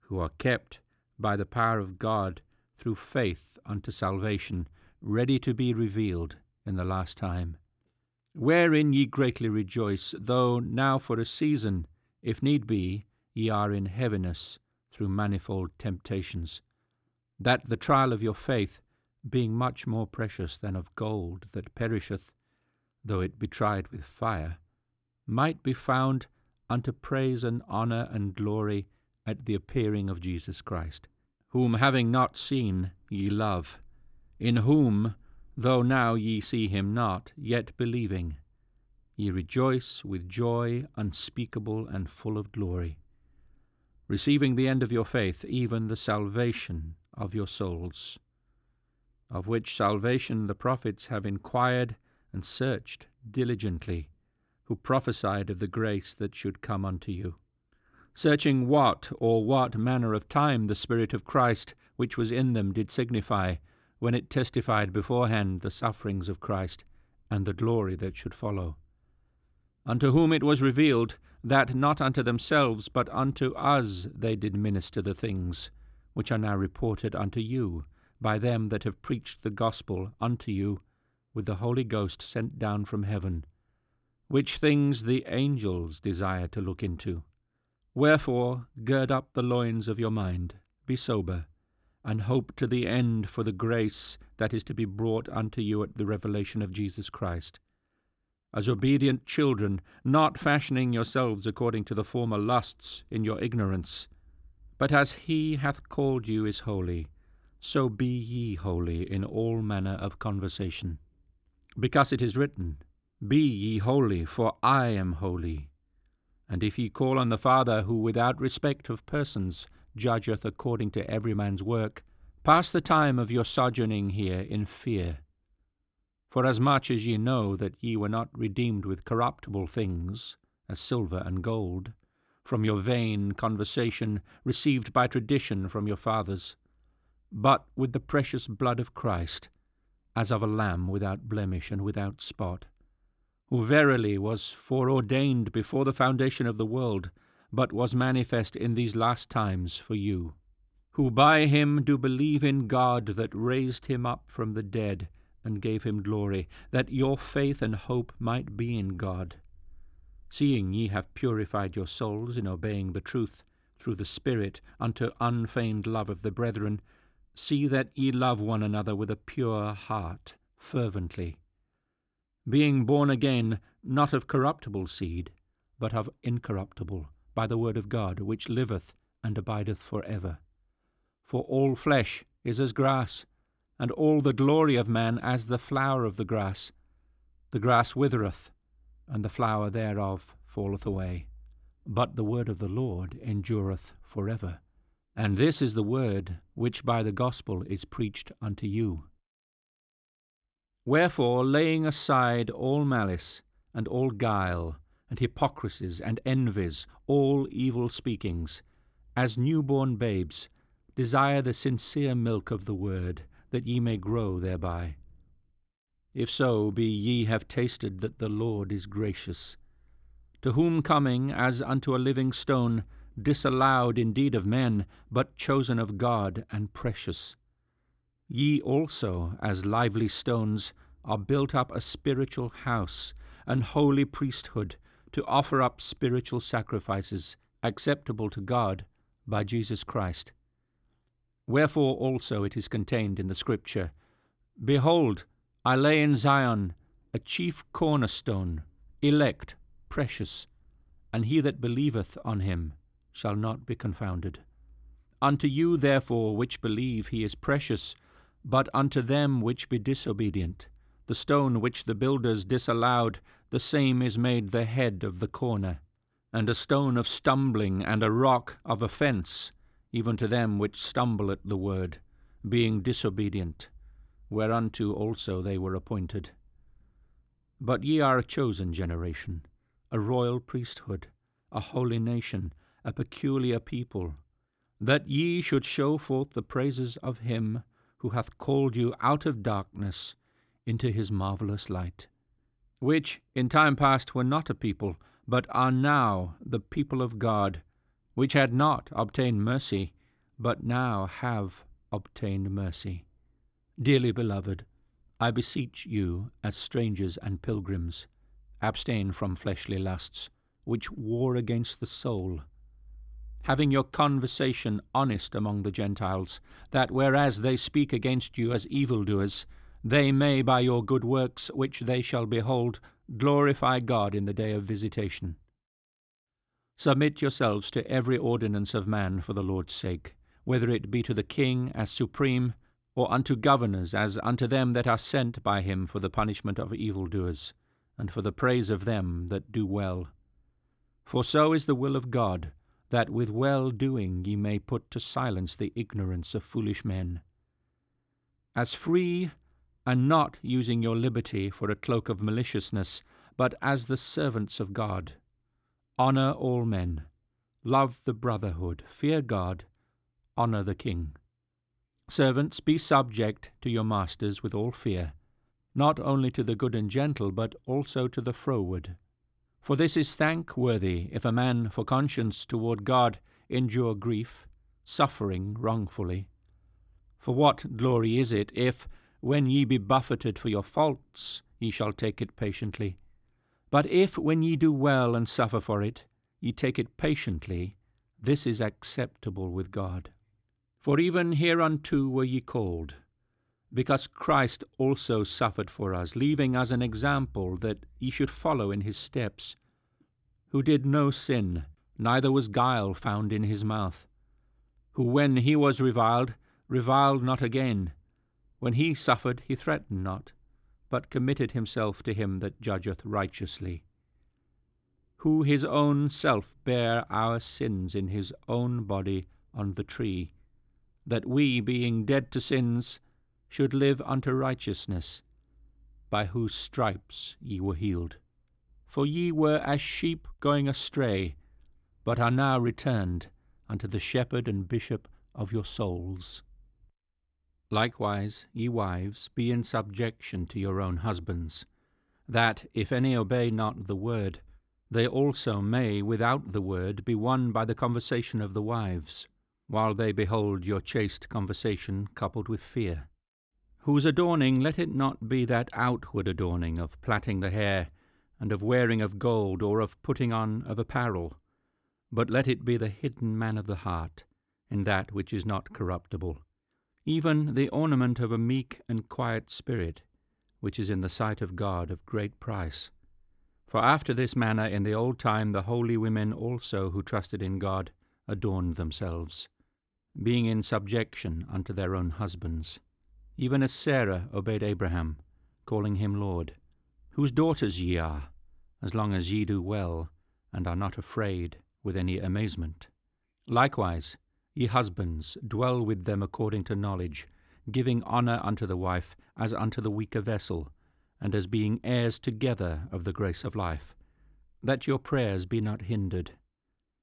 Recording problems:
high frequencies cut off; severe; nothing above 4 kHz

